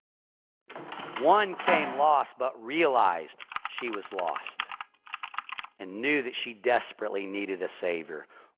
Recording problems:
phone-call audio
door banging; noticeable; from 1 to 2 s; peak level with the speech
keyboard typing; noticeable; from 3.5 to 5.5 s; peak 8 dB below the speech

